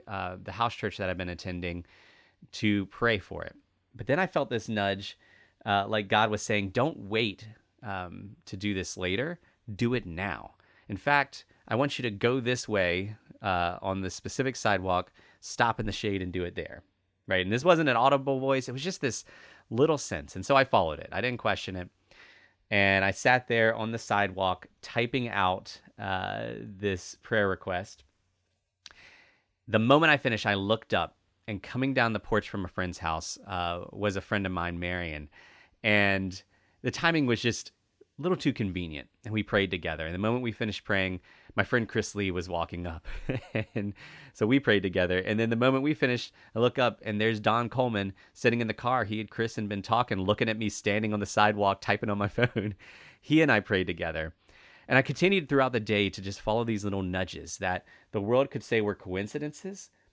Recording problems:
high frequencies cut off; noticeable; nothing above 8 kHz

